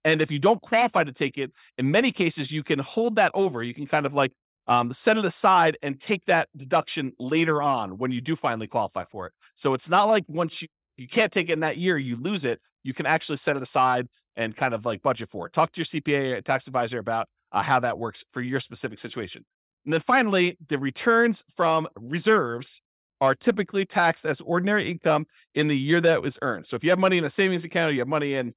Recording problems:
high frequencies cut off; severe; nothing above 4 kHz

